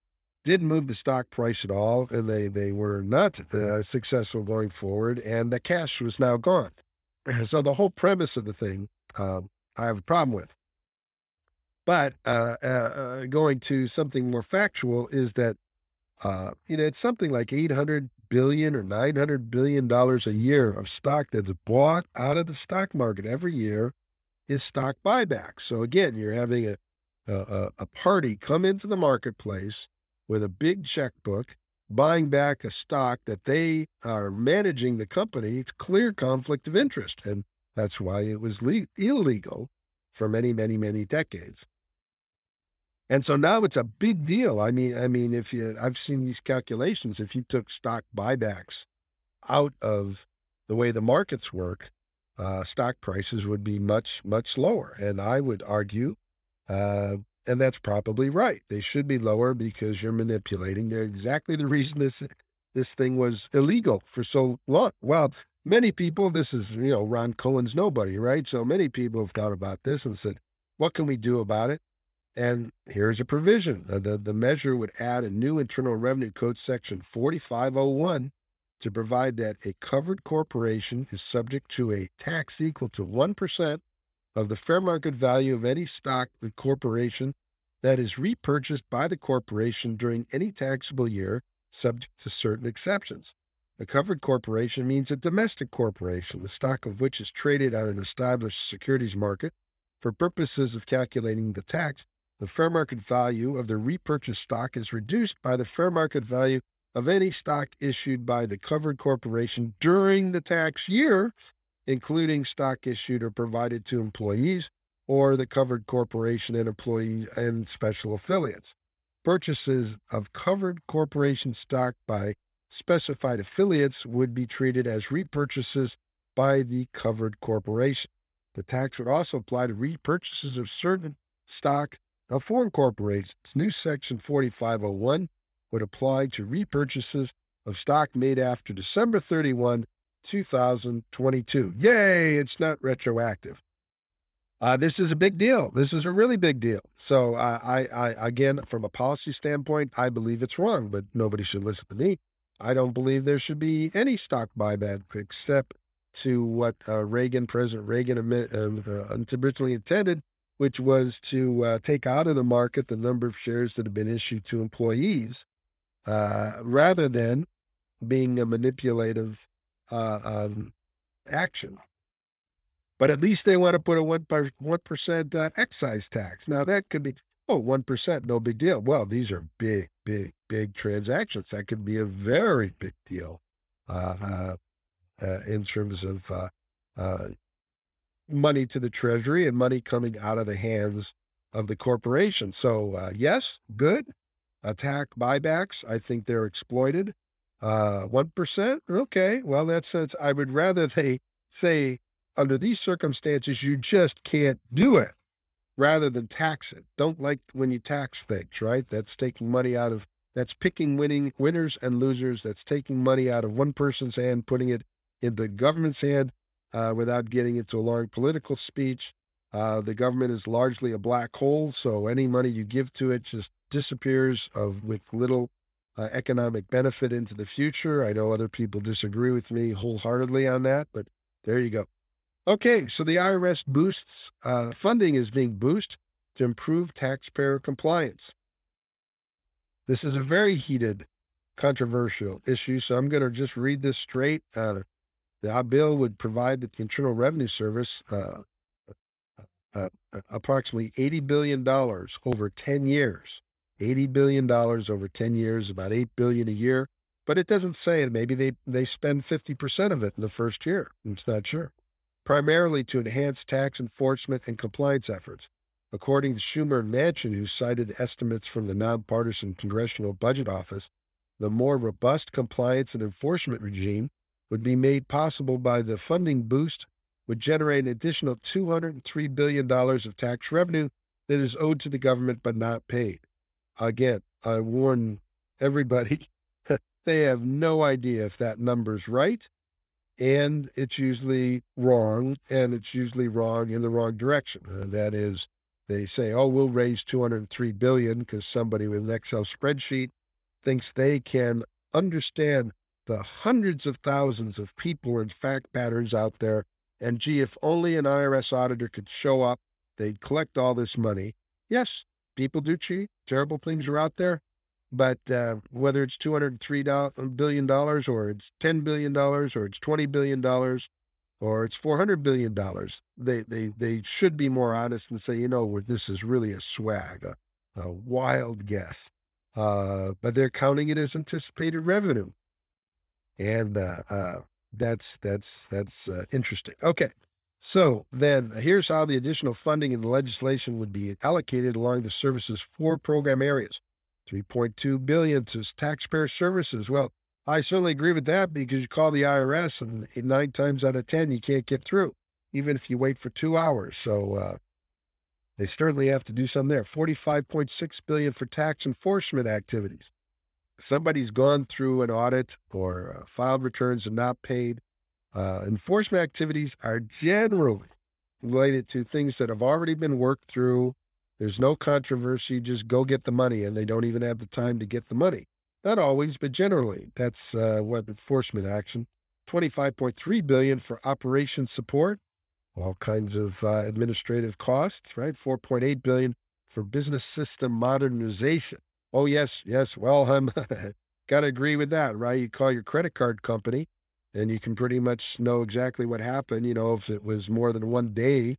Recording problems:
high frequencies cut off; severe; nothing above 4 kHz

